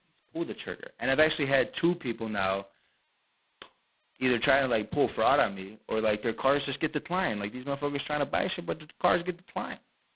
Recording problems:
phone-call audio; poor line; nothing above 4 kHz

